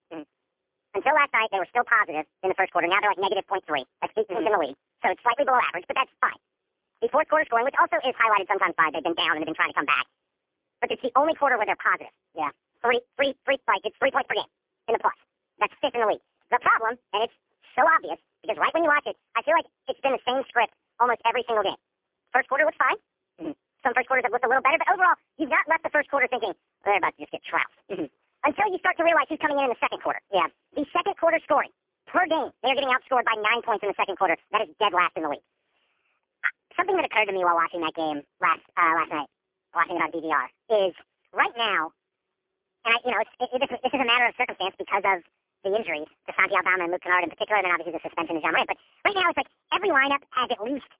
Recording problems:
phone-call audio; poor line; nothing above 3.5 kHz
wrong speed and pitch; too fast and too high; 1.6 times normal speed

